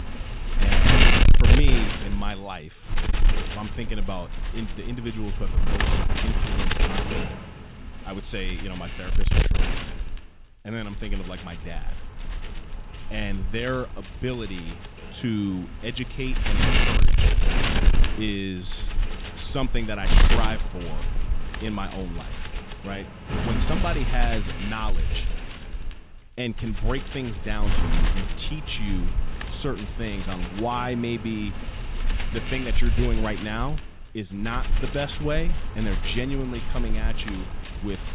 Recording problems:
high frequencies cut off; severe; nothing above 4 kHz
wind noise on the microphone; heavy; 2 dB above the speech

